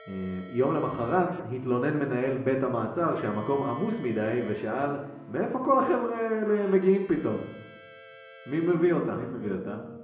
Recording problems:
muffled; very; fading above 1.5 kHz
high frequencies cut off; severe; nothing above 4 kHz
room echo; slight; dies away in 0.6 s
off-mic speech; somewhat distant
background music; noticeable; throughout; 20 dB below the speech

